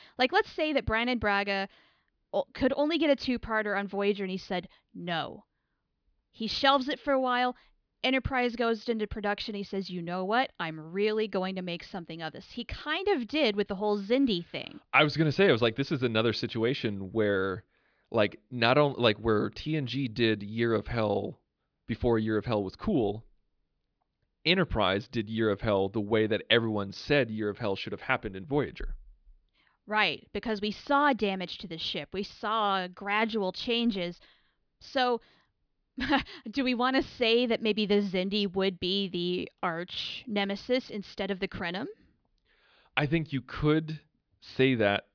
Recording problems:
high frequencies cut off; noticeable; nothing above 5.5 kHz

